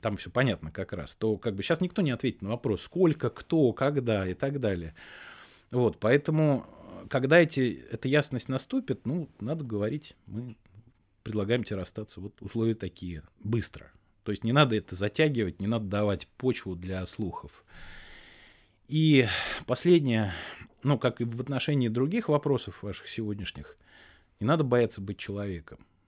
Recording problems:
high frequencies cut off; severe; nothing above 4 kHz

